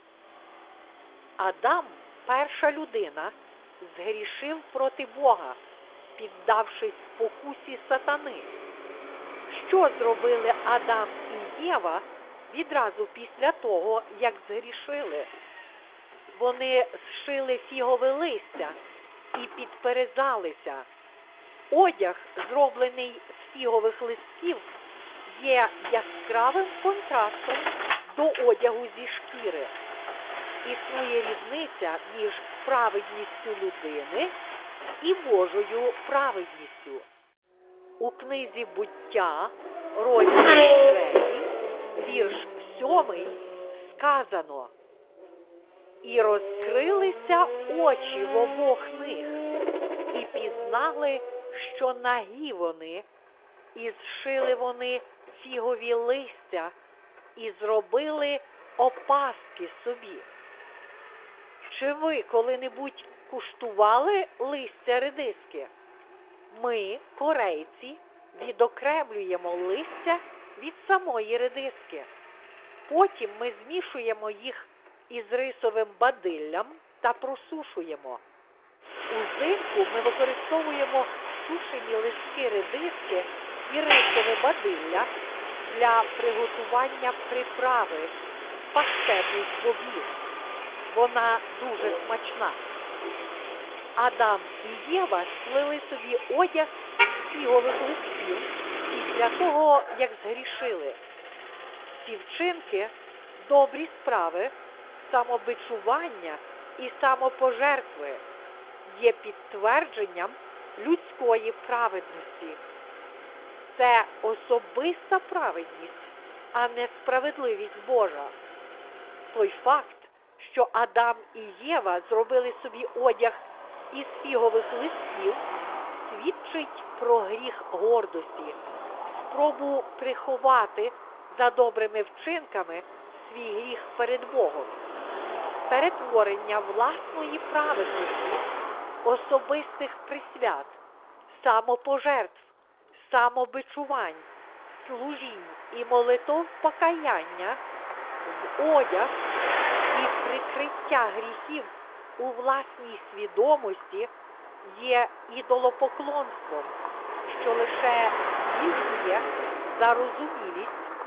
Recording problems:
phone-call audio
traffic noise; loud; throughout; 4 dB below the speech

